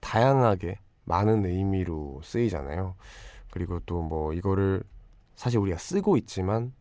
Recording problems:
high frequencies cut off; noticeable; nothing above 8 kHz

